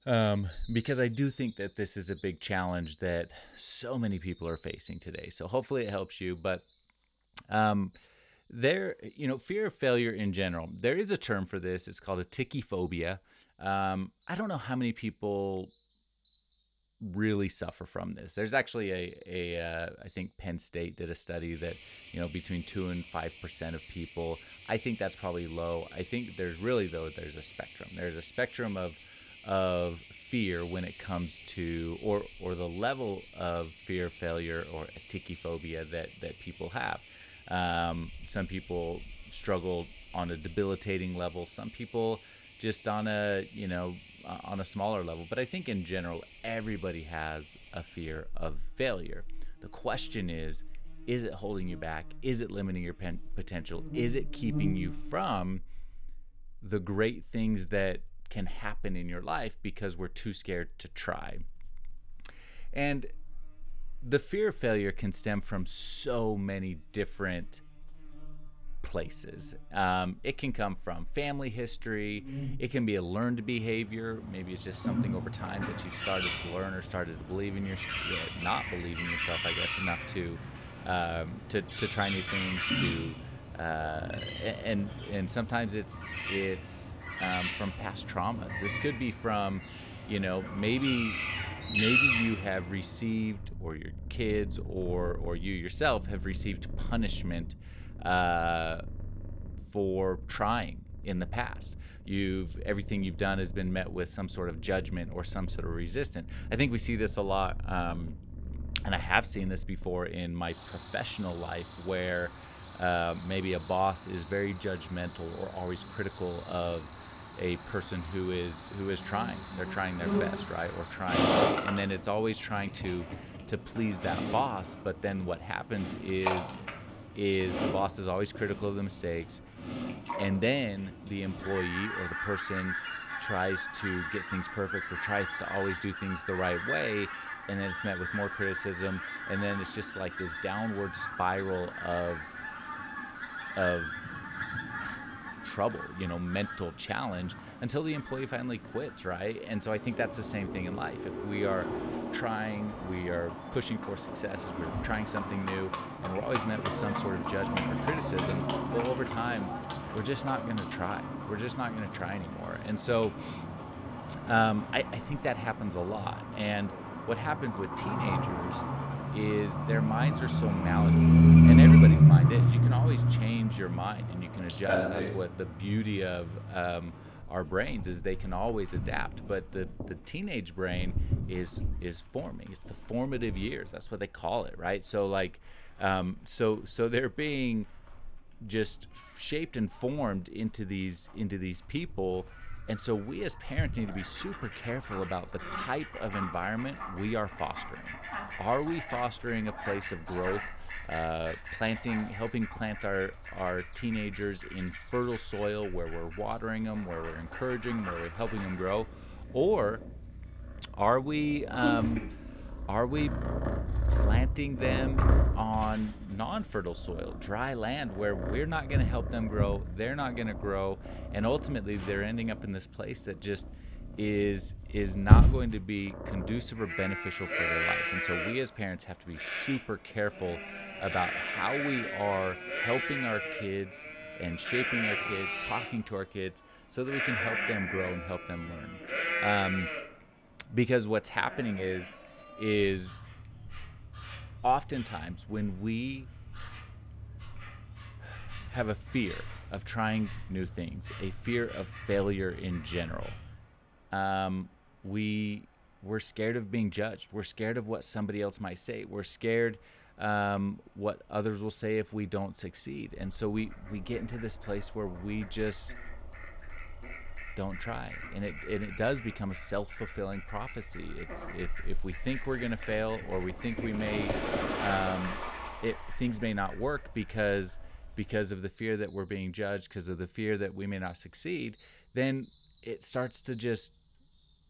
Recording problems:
high frequencies cut off; severe; nothing above 4 kHz
animal sounds; very loud; throughout; 2 dB above the speech

